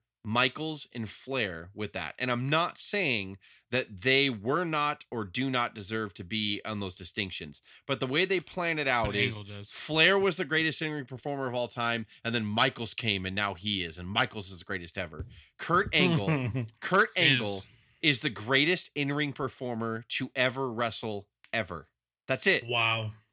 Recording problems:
high frequencies cut off; severe; nothing above 4 kHz

